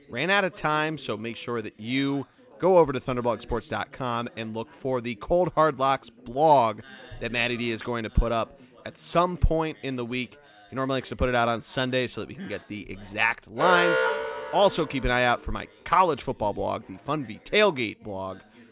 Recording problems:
high frequencies cut off; severe; nothing above 4 kHz
background chatter; faint; throughout; 3 voices, 25 dB below the speech
alarm; loud; from 14 to 15 s; peak 4 dB above the speech

